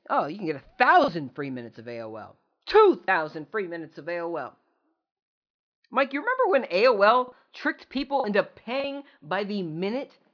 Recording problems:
high frequencies cut off; noticeable; nothing above 5.5 kHz
choppy; occasionally; 2% of the speech affected

